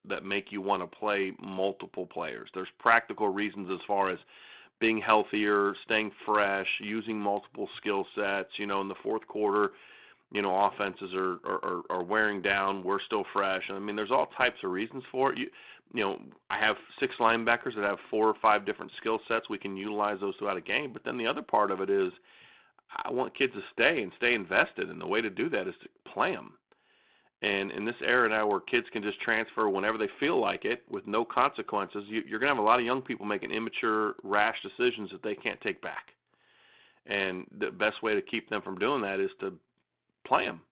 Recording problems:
phone-call audio

